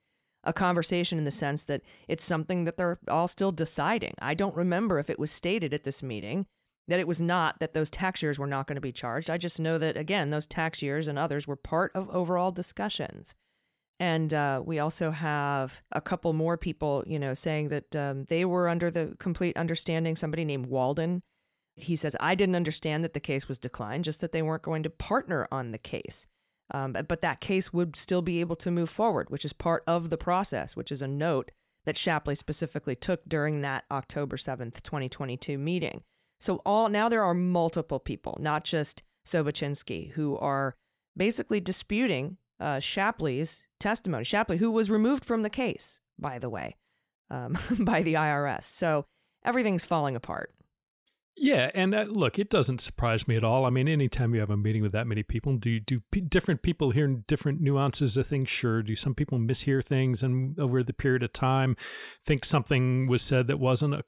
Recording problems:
high frequencies cut off; severe; nothing above 4 kHz

